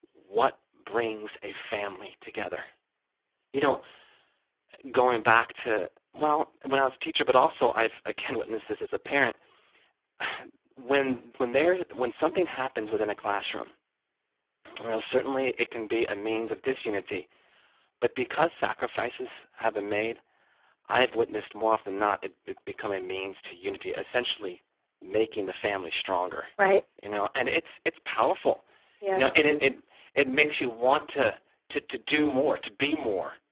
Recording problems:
phone-call audio; poor line

